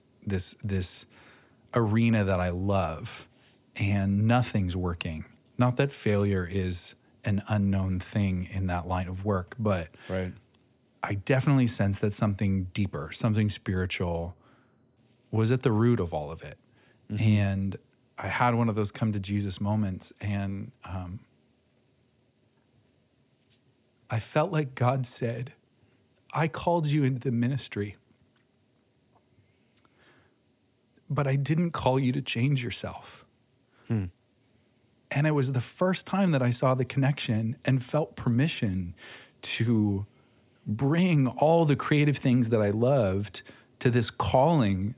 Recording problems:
high frequencies cut off; severe; nothing above 4 kHz

